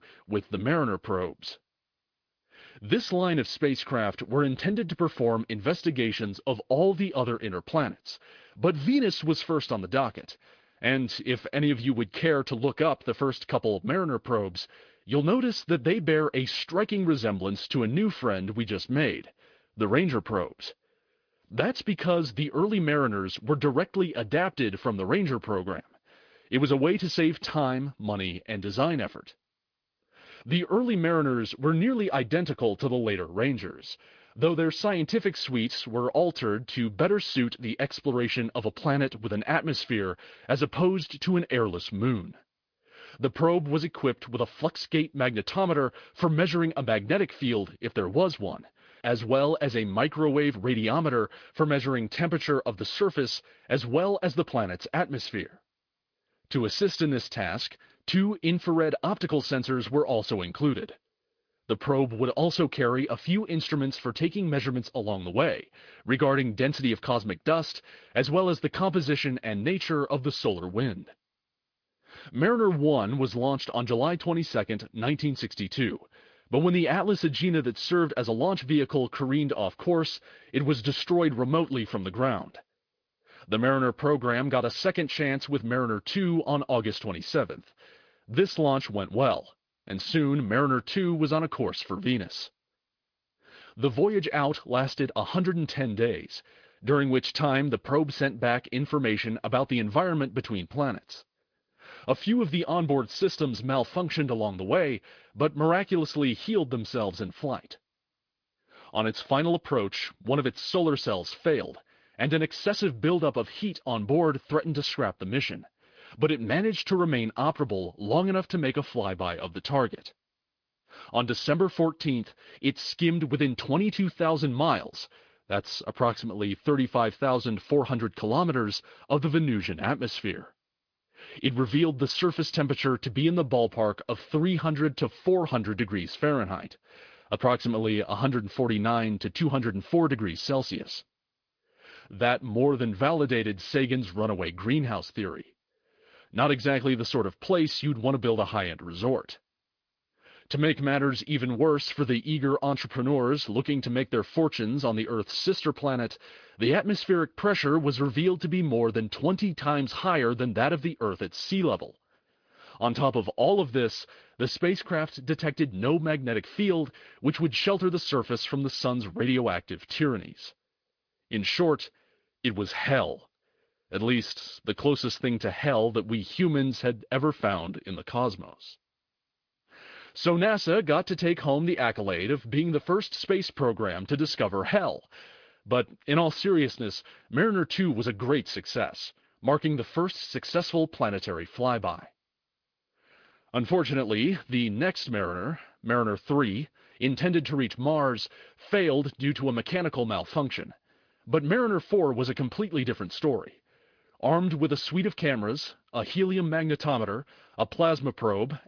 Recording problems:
high frequencies cut off; noticeable; nothing above 5 kHz
garbled, watery; slightly

